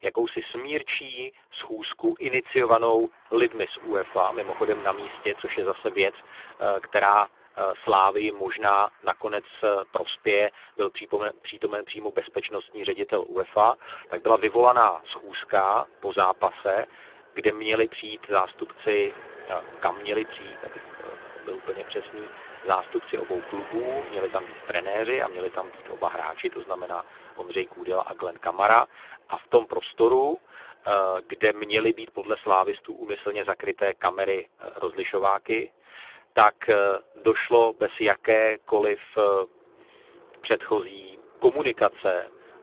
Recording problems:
phone-call audio; poor line; nothing above 3.5 kHz
traffic noise; faint; throughout; 20 dB below the speech

